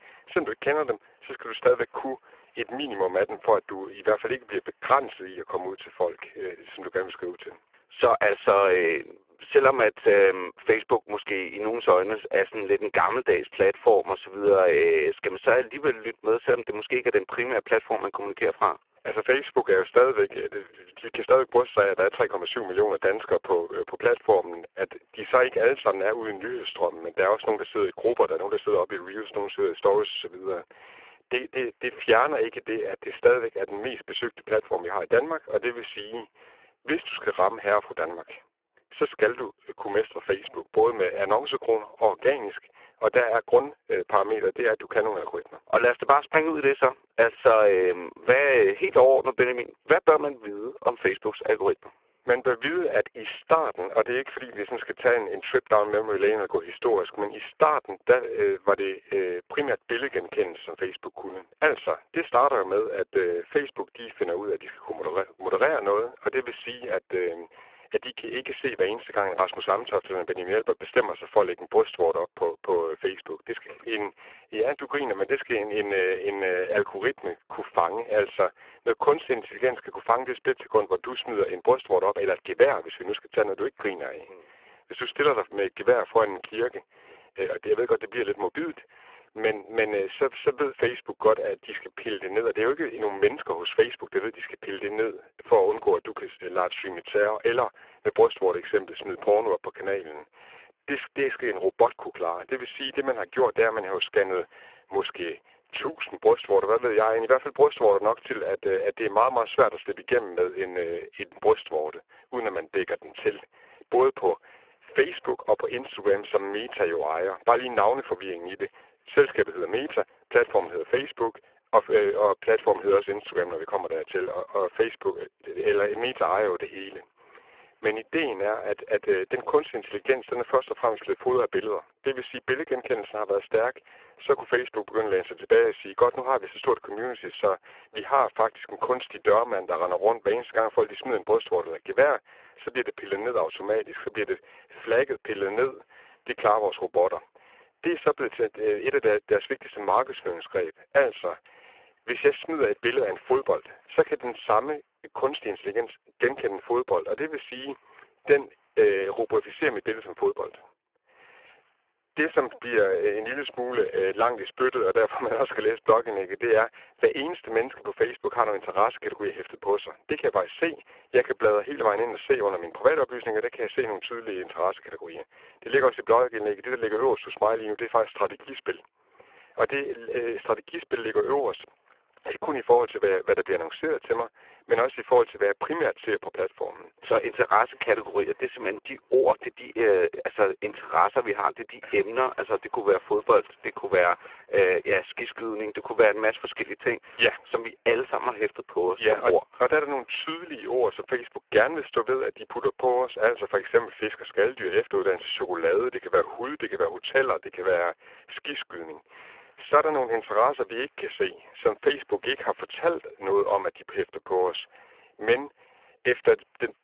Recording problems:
phone-call audio; poor line

